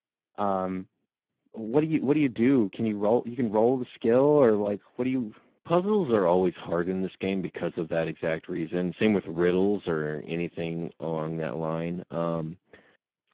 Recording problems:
phone-call audio; poor line

